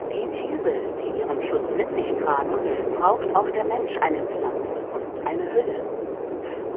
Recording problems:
phone-call audio; poor line; nothing above 3 kHz
wind noise on the microphone; heavy; 3 dB below the speech

